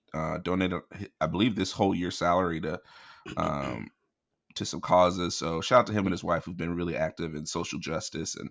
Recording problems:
high frequencies cut off; noticeable; nothing above 8 kHz

